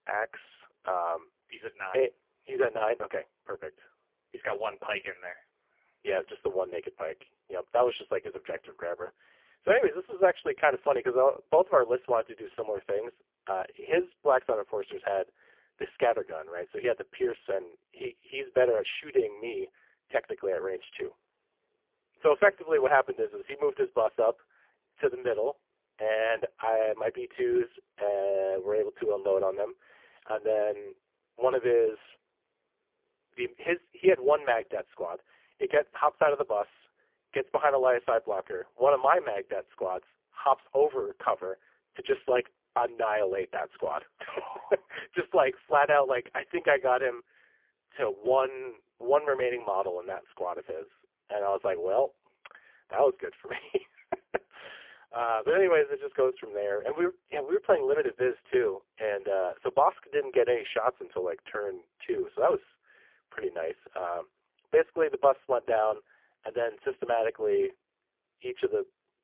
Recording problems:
phone-call audio; poor line; nothing above 3.5 kHz

